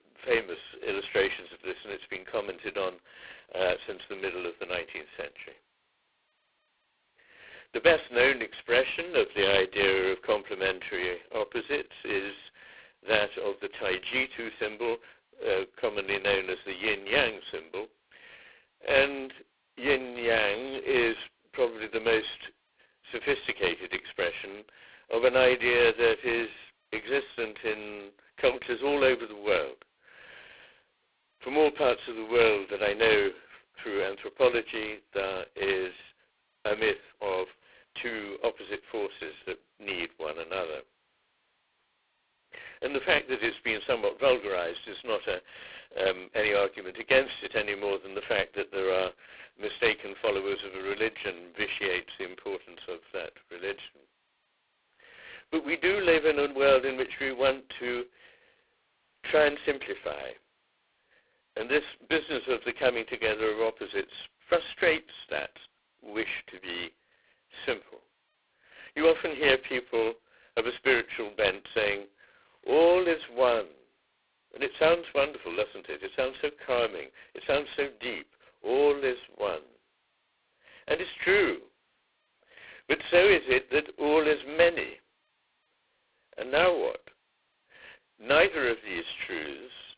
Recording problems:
phone-call audio; poor line; nothing above 4 kHz

